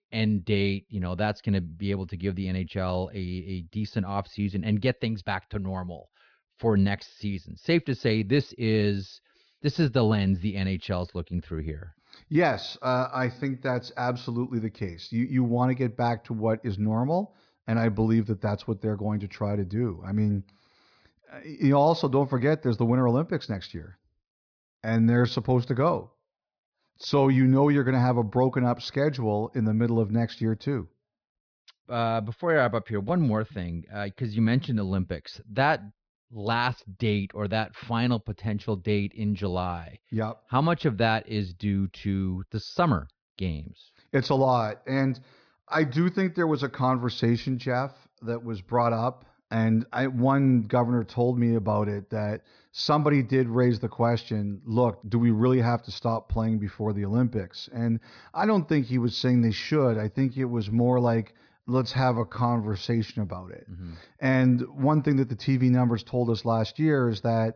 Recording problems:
high frequencies cut off; noticeable; nothing above 5.5 kHz
uneven, jittery; strongly; from 25 s to 1:03

